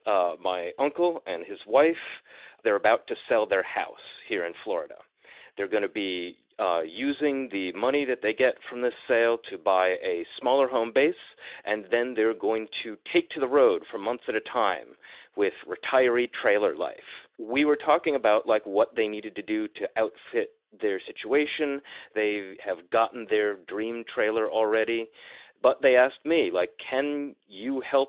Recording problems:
phone-call audio

